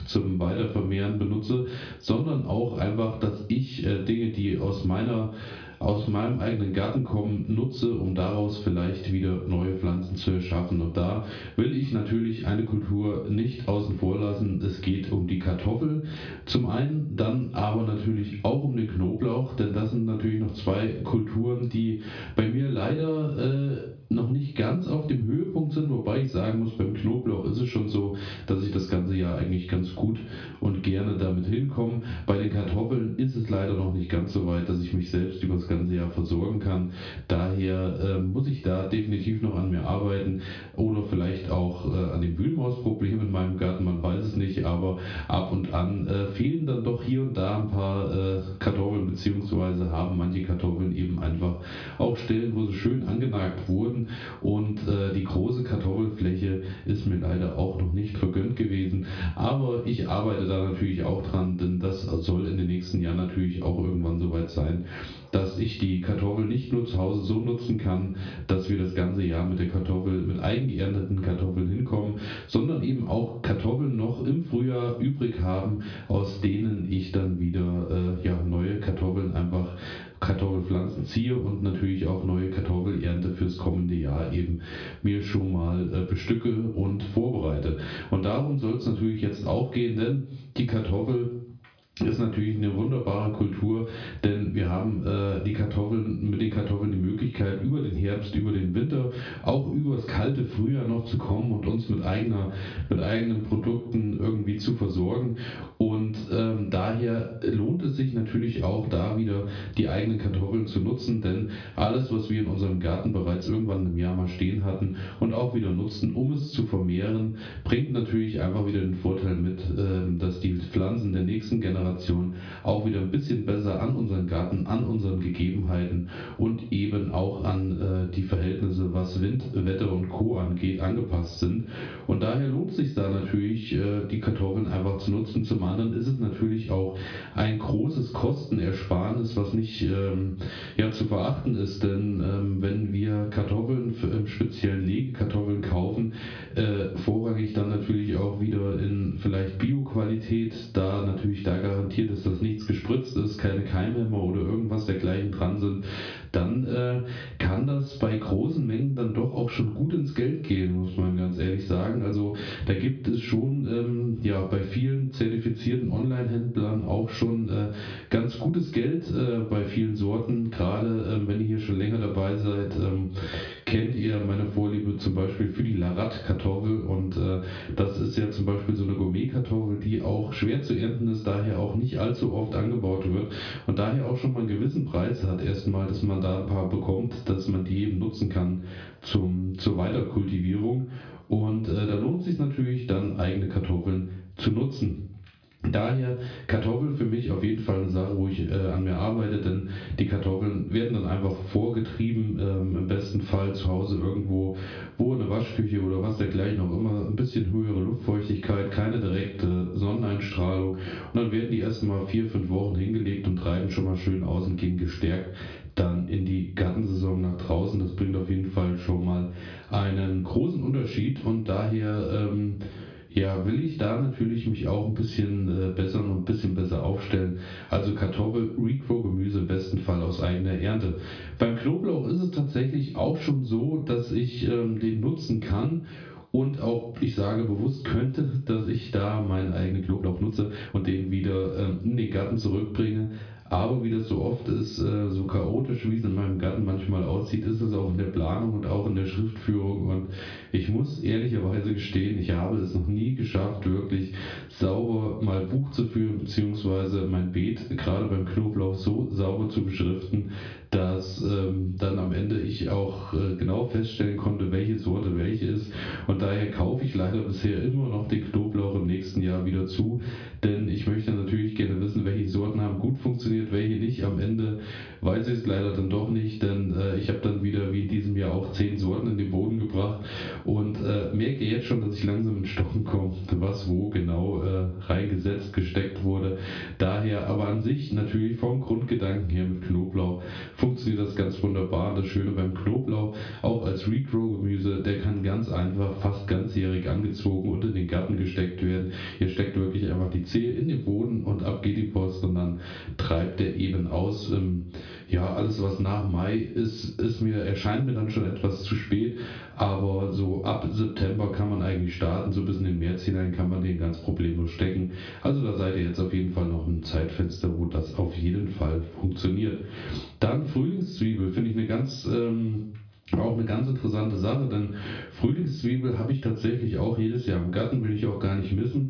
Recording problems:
off-mic speech; far
high frequencies cut off; noticeable; nothing above 5.5 kHz
room echo; slight; dies away in 0.3 s
squashed, flat; somewhat
uneven, jittery; strongly; from 6 s to 4:01

